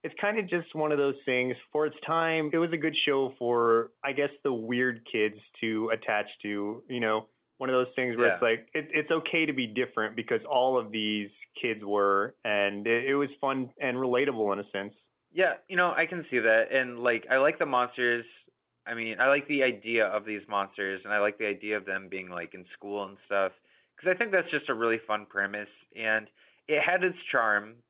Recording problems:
phone-call audio; nothing above 3.5 kHz

